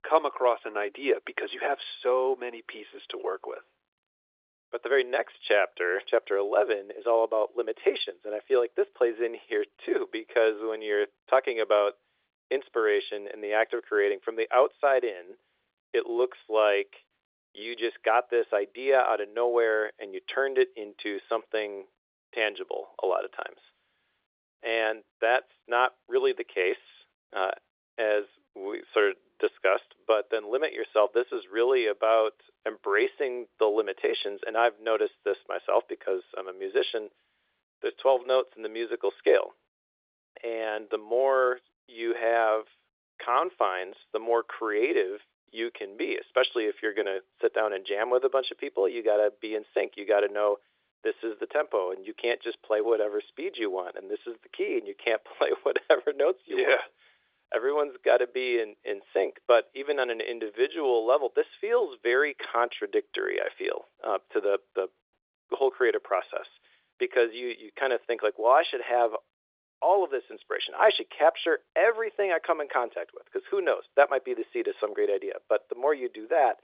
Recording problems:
phone-call audio

